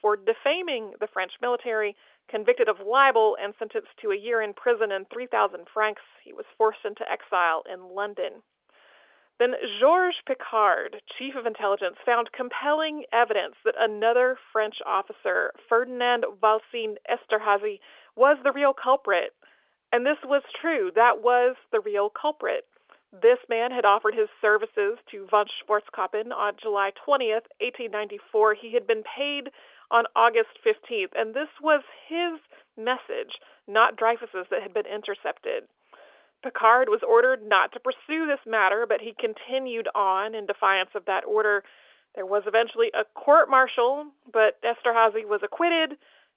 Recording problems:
phone-call audio; nothing above 3.5 kHz

